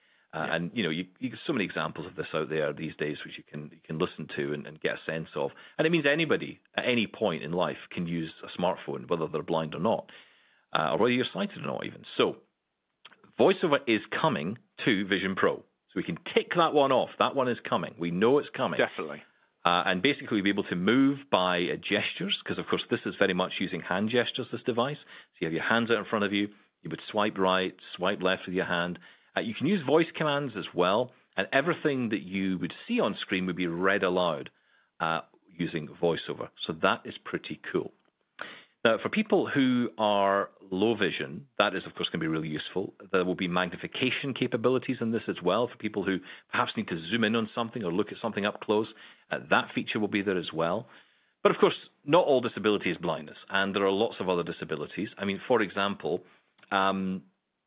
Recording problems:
phone-call audio; nothing above 3.5 kHz

